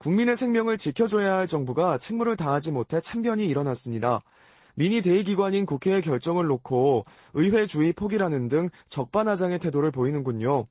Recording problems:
high frequencies cut off; severe; nothing above 4 kHz
garbled, watery; slightly

